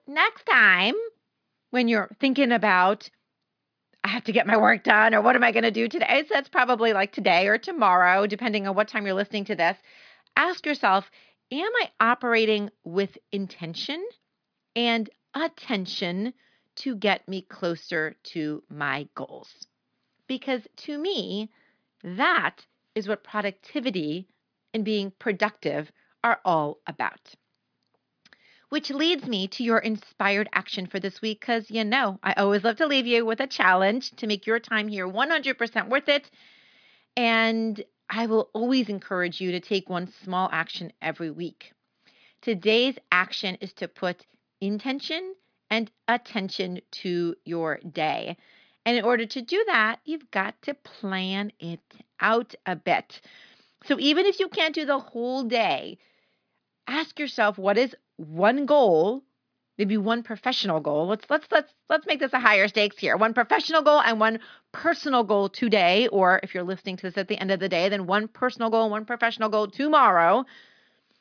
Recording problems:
high frequencies cut off; noticeable; nothing above 5.5 kHz

